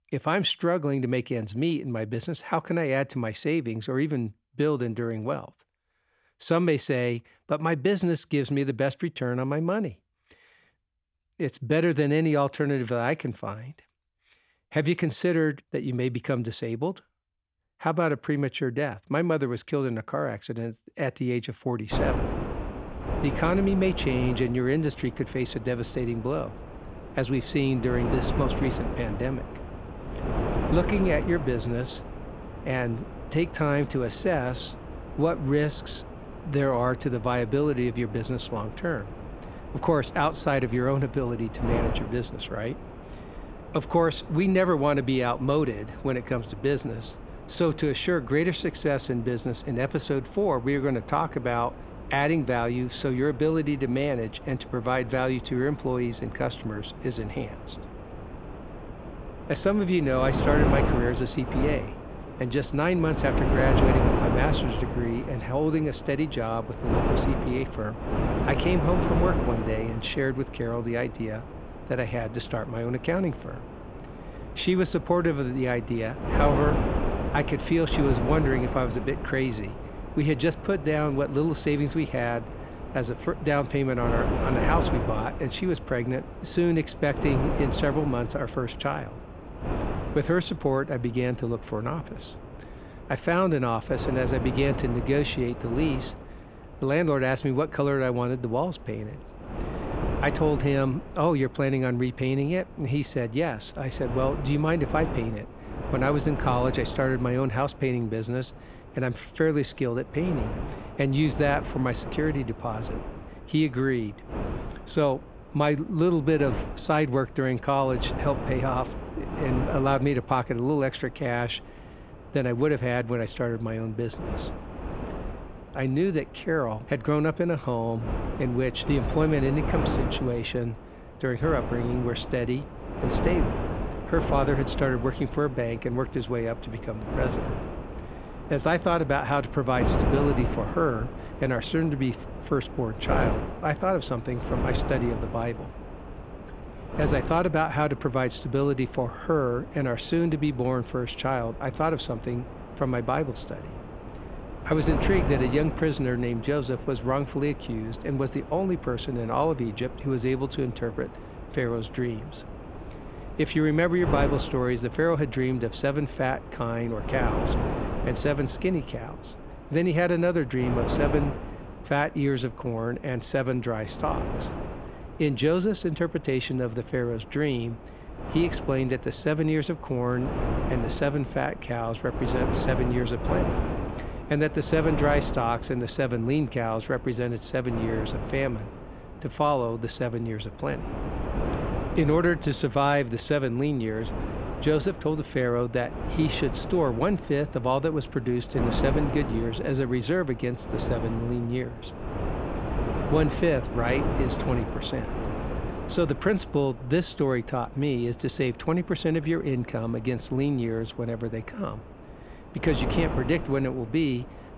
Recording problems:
high frequencies cut off; severe; nothing above 4 kHz
wind noise on the microphone; heavy; from 22 s on; 8 dB below the speech

